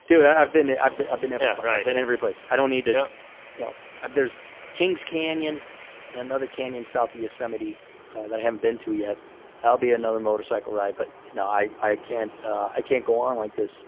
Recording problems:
phone-call audio; poor line; nothing above 3 kHz
traffic noise; noticeable; throughout; 20 dB below the speech

